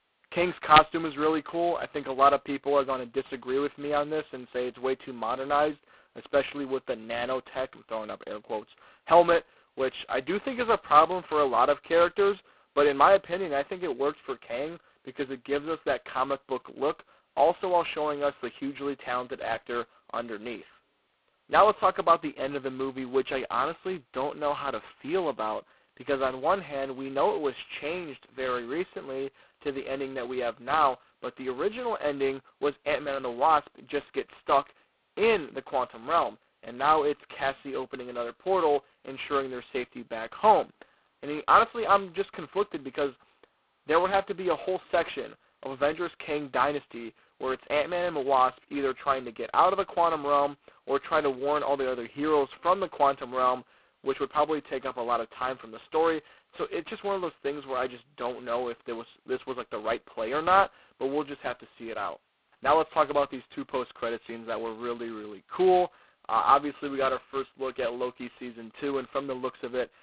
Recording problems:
phone-call audio; poor line; nothing above 4 kHz

